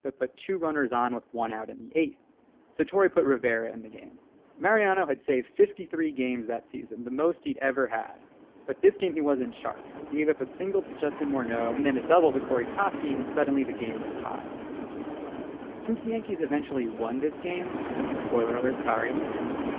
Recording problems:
phone-call audio; poor line
wind in the background; loud; throughout; 8 dB below the speech

